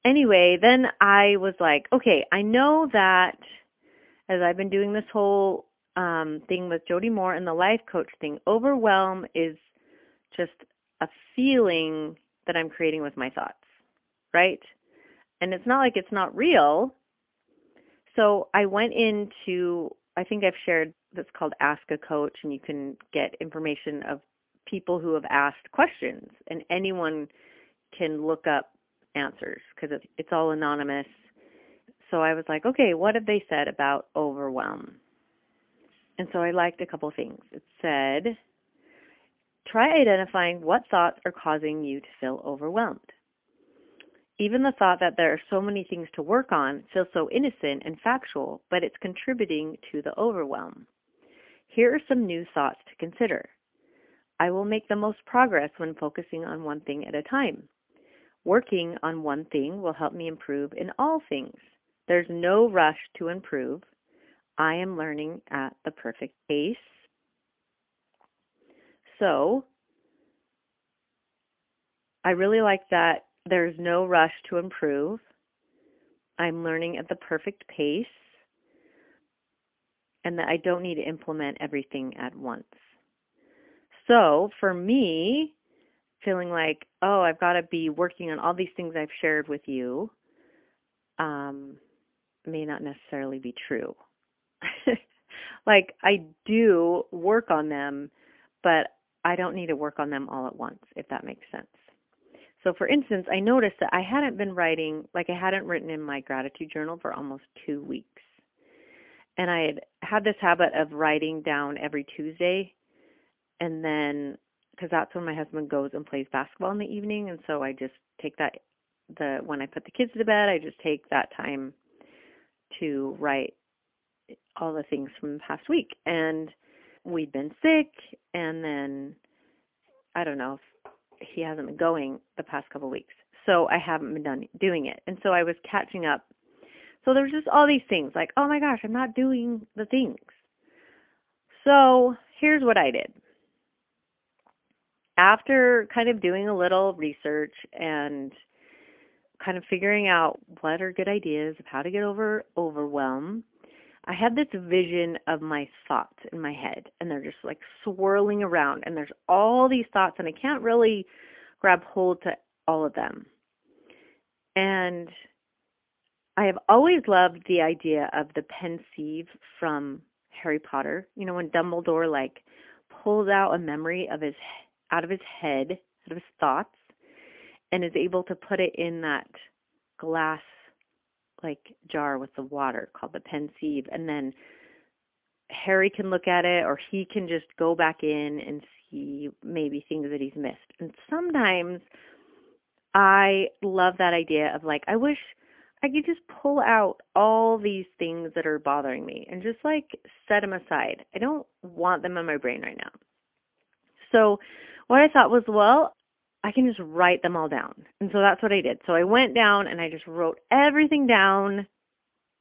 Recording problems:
phone-call audio; poor line; nothing above 3.5 kHz

